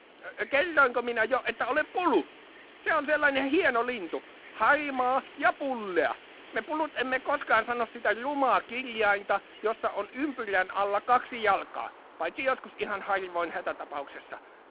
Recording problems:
phone-call audio; poor line; nothing above 4 kHz
wind in the background; faint; throughout; 20 dB below the speech

